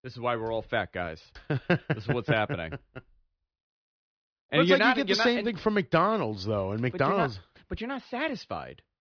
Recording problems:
high frequencies cut off; noticeable; nothing above 5.5 kHz

